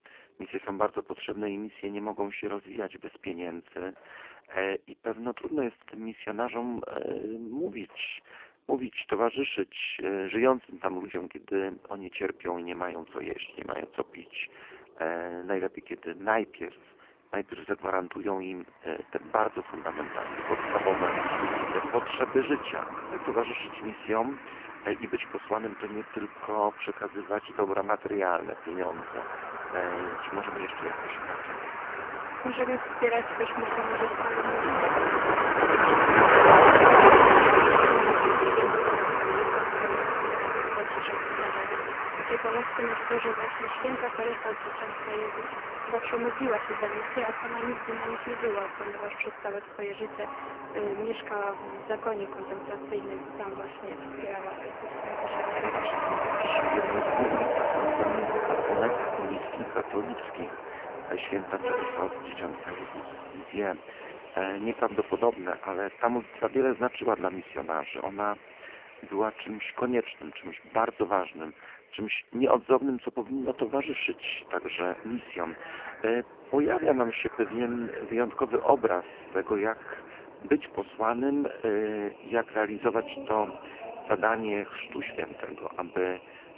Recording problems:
phone-call audio; poor line; nothing above 3 kHz
traffic noise; very loud; throughout; 6 dB above the speech

